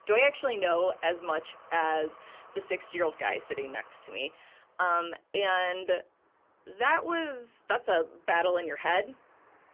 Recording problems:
phone-call audio; poor line; nothing above 3 kHz
traffic noise; faint; throughout; 25 dB below the speech

